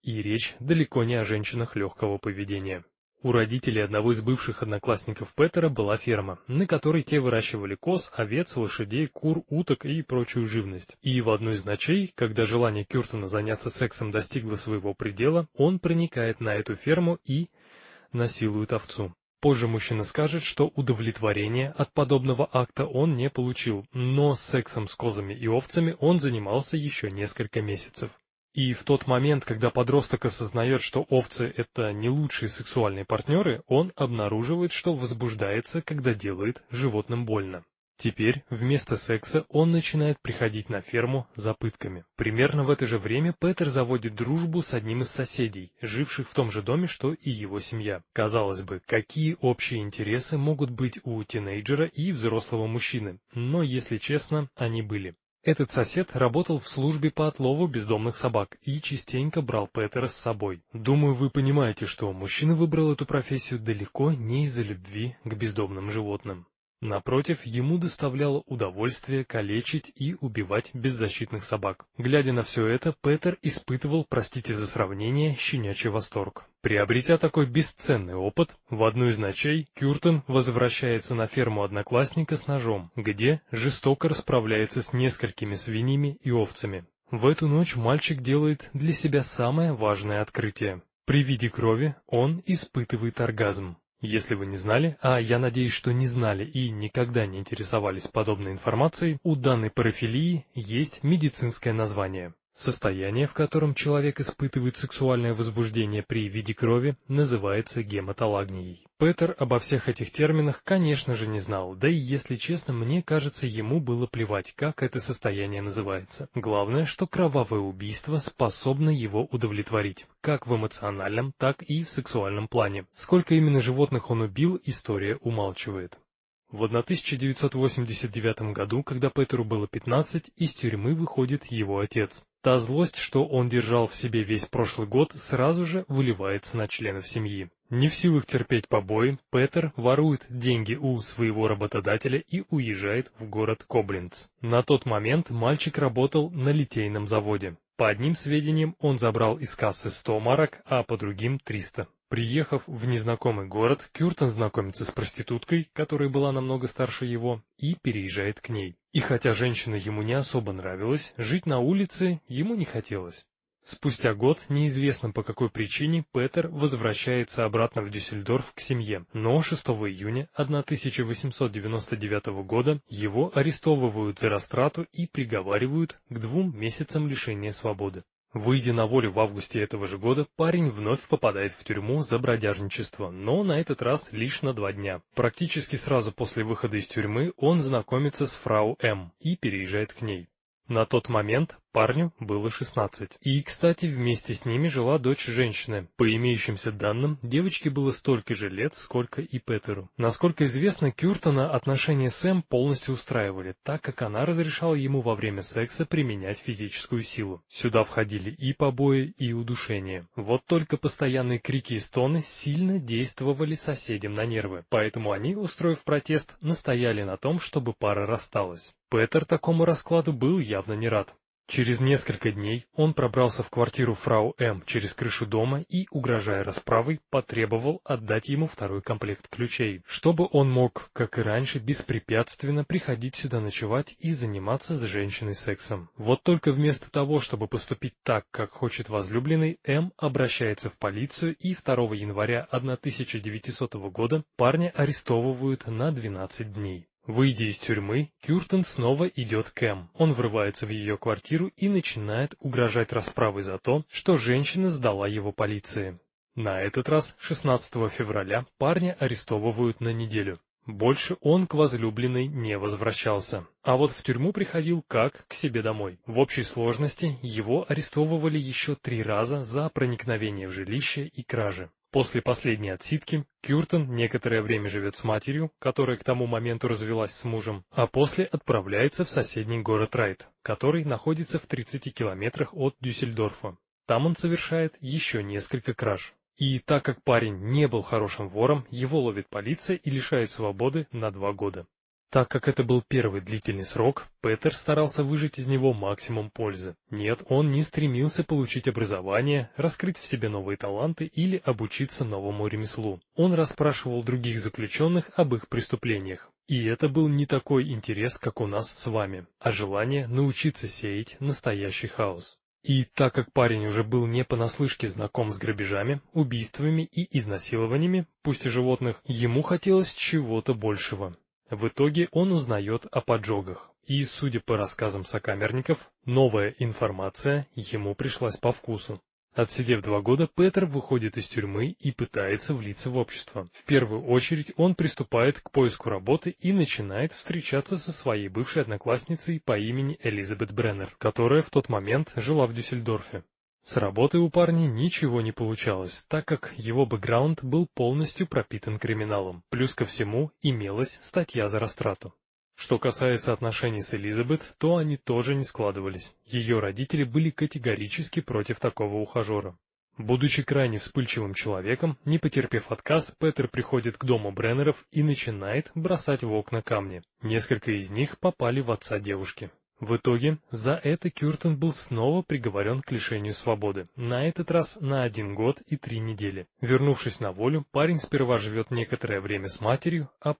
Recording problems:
high frequencies cut off; severe; nothing above 4 kHz
garbled, watery; slightly

